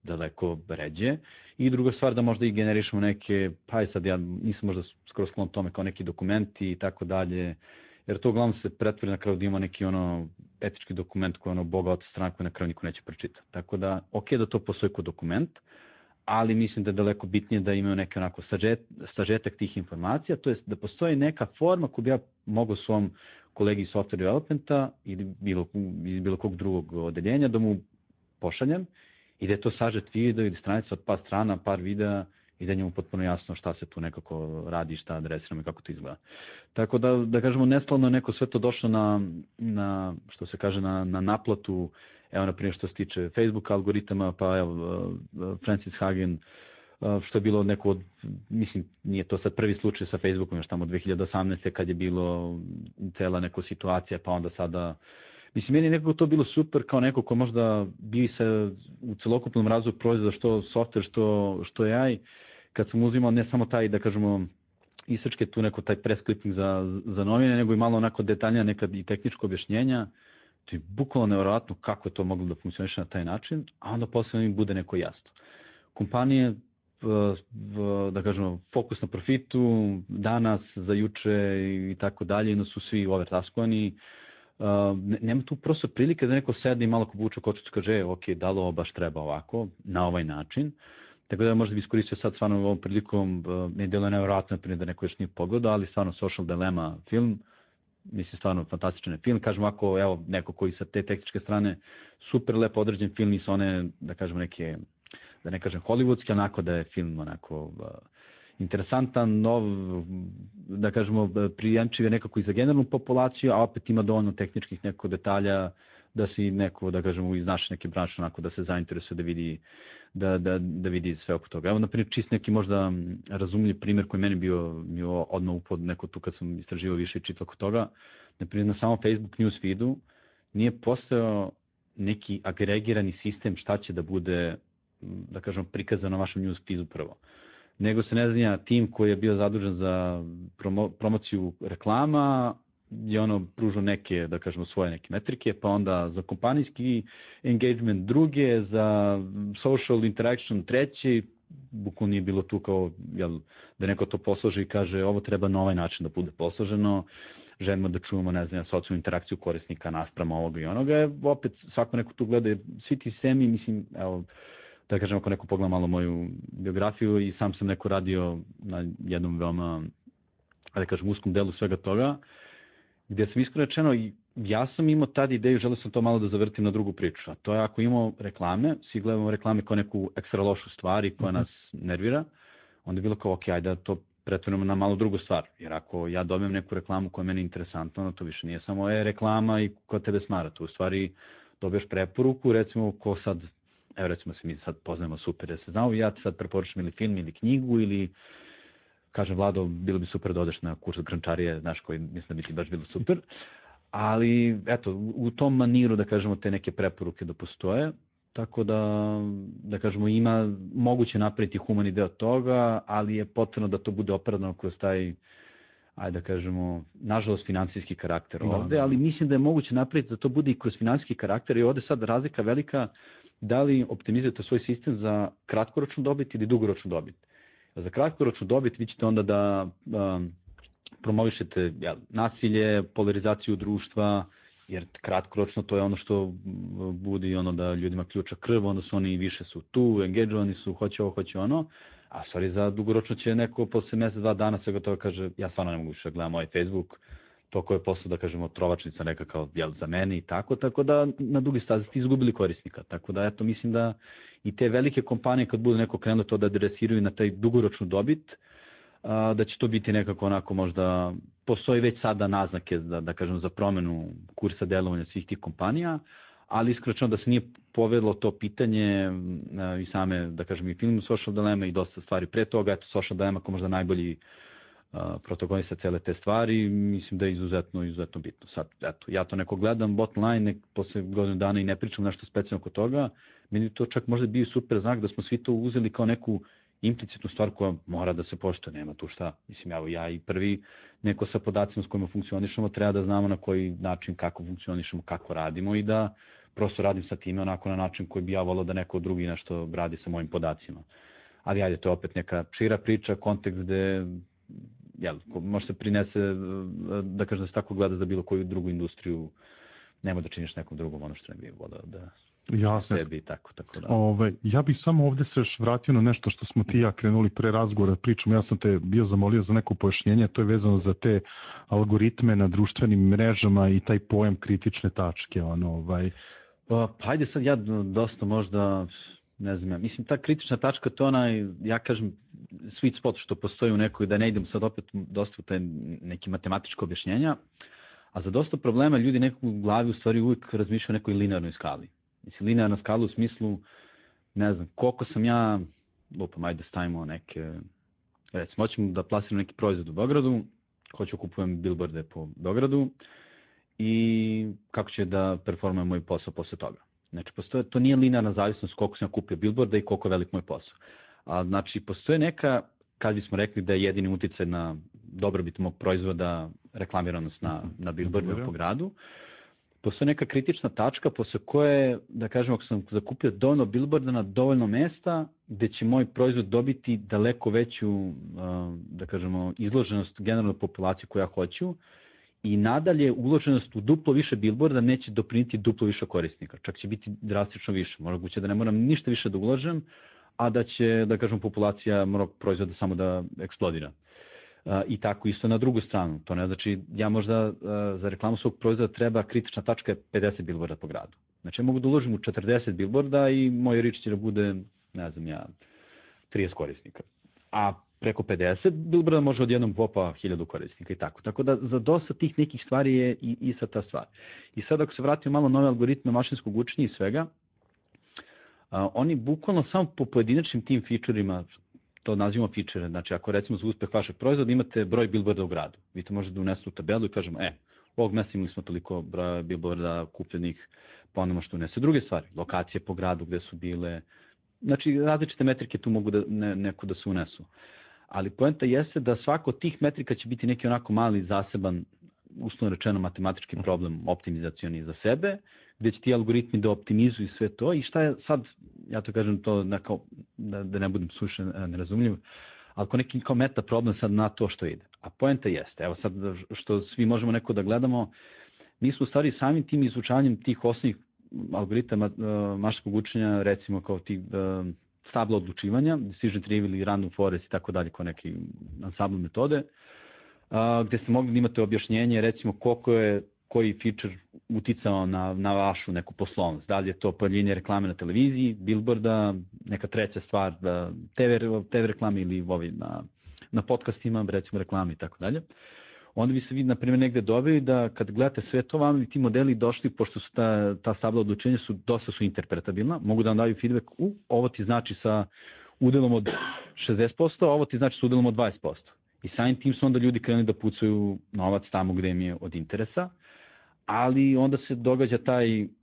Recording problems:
high frequencies cut off; severe; nothing above 4 kHz
garbled, watery; slightly

